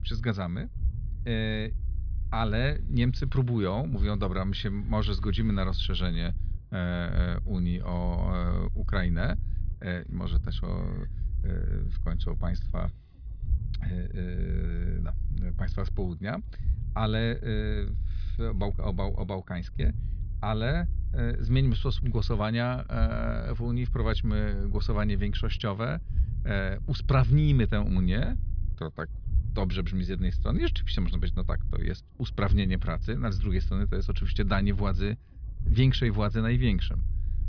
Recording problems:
high frequencies cut off; noticeable; nothing above 5.5 kHz
low rumble; noticeable; throughout; 15 dB below the speech

